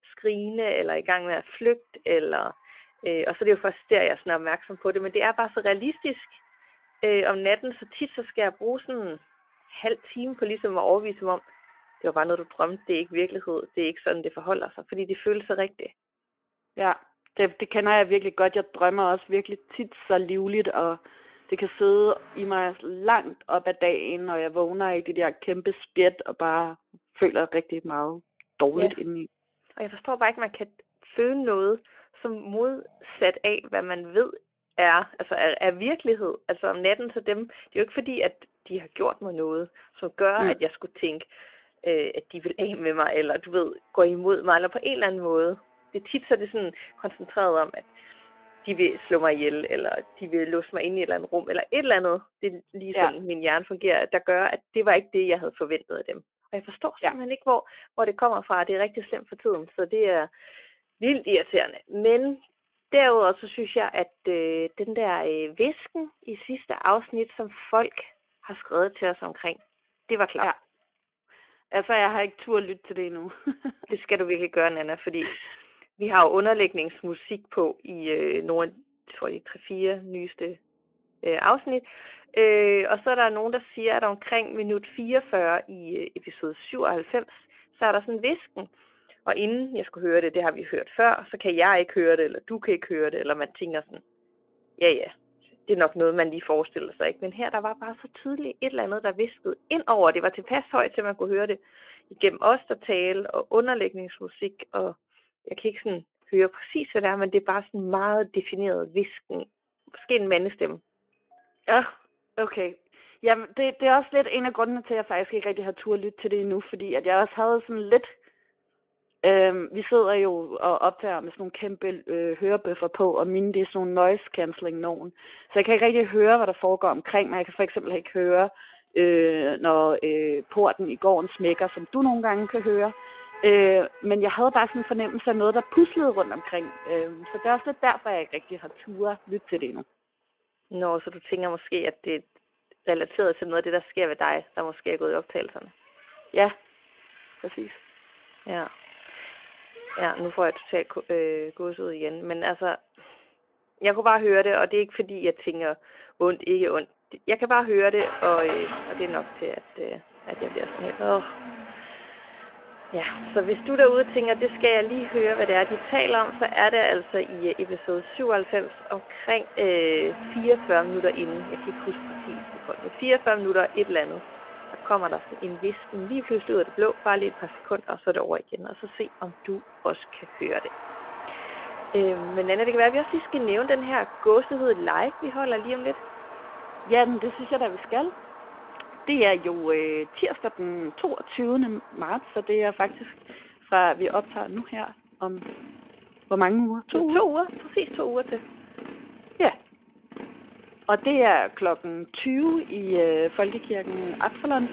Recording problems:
phone-call audio
traffic noise; noticeable; throughout; 15 dB below the speech

